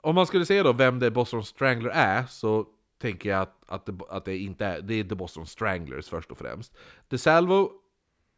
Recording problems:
high frequencies cut off; noticeable; nothing above 8 kHz

